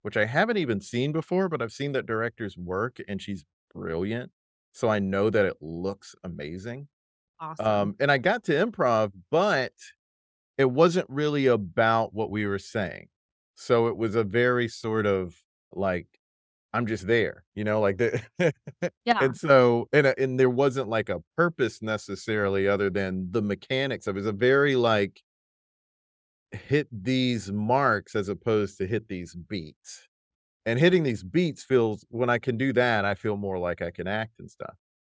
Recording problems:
high frequencies cut off; noticeable; nothing above 8 kHz

